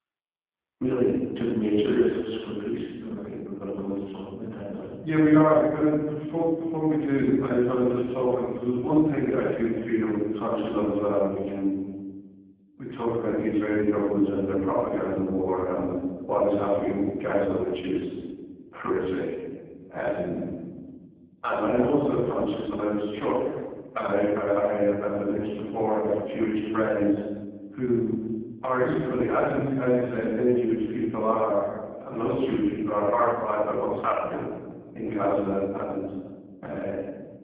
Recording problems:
phone-call audio; poor line
room echo; strong; dies away in 1.3 s
off-mic speech; far

